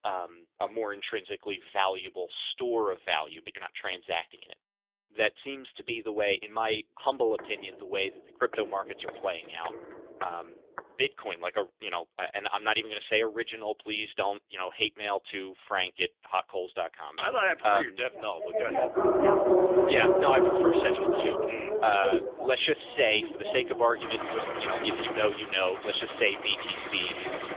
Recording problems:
phone-call audio; poor line; nothing above 3.5 kHz
traffic noise; loud; from 19 s on; 4 dB below the speech
footsteps; faint; from 7.5 to 11 s; peak 15 dB below the speech
dog barking; loud; from 19 to 22 s; peak 8 dB above the speech

